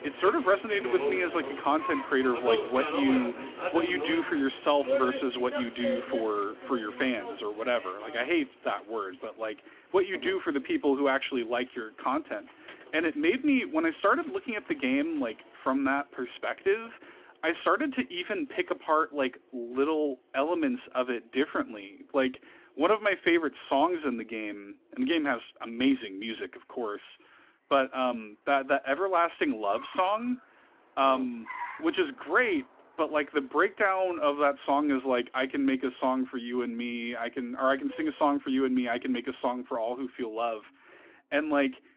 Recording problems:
phone-call audio; nothing above 3.5 kHz
traffic noise; loud; throughout; 7 dB below the speech

